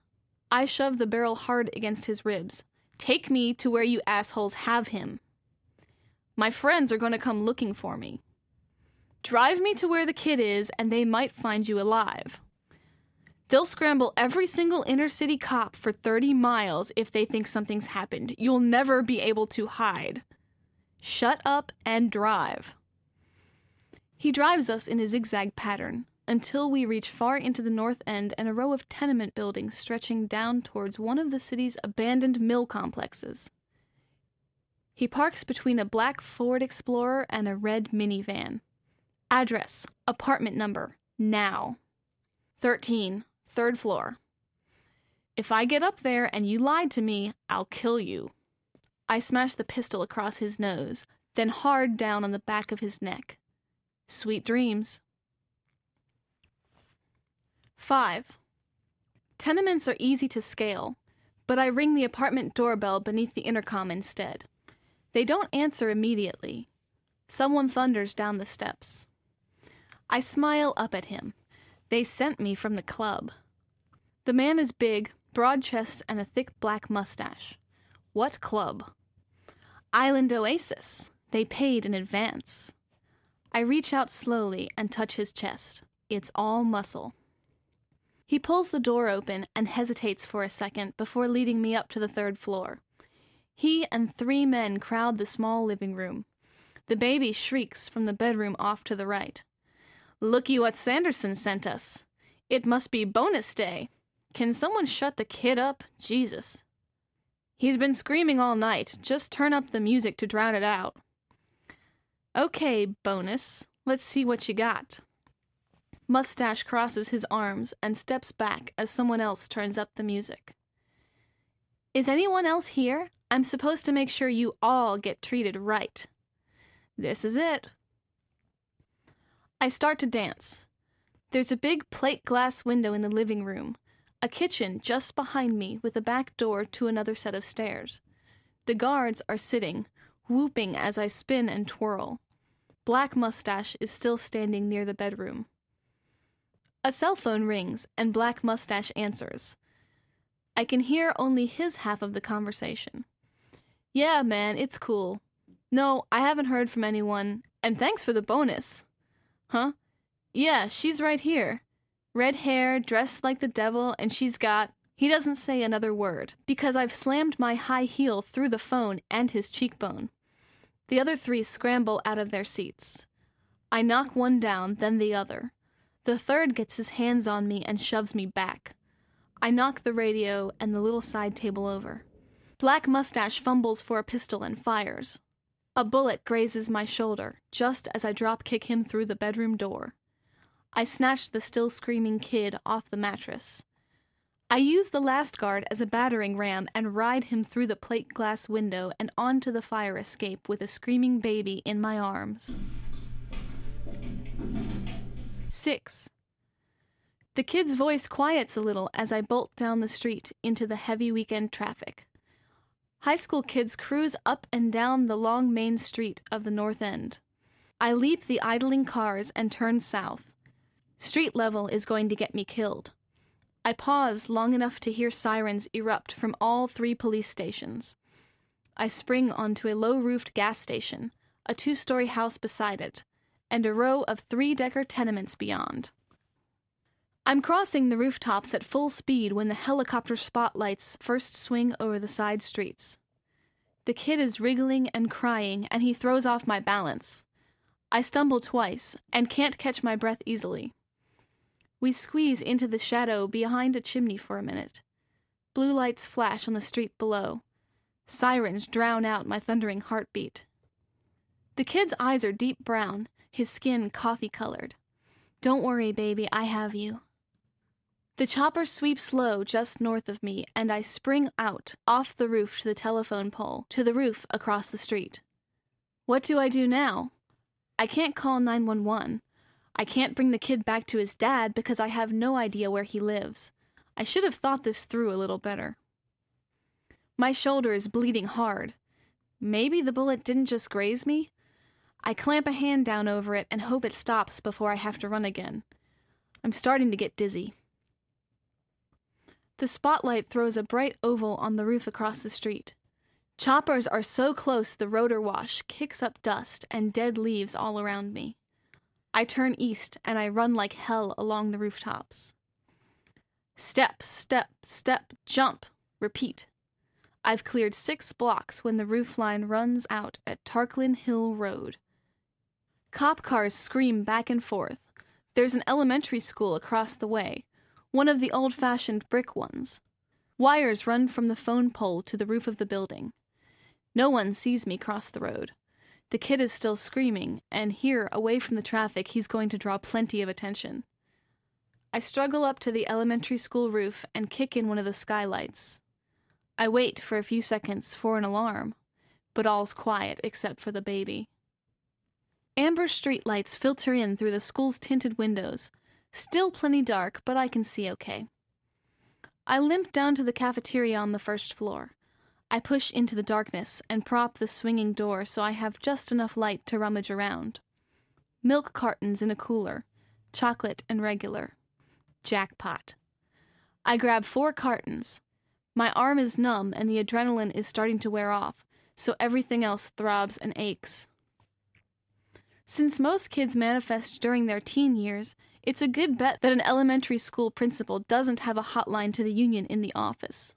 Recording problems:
high frequencies cut off; severe; nothing above 4 kHz
footsteps; noticeable; from 3:22 to 3:26; peak 6 dB below the speech

